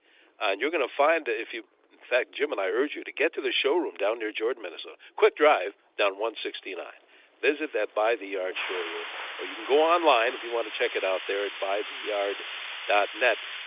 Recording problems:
thin; very; fading below 350 Hz
phone-call audio
rain or running water; loud; throughout; 9 dB below the speech

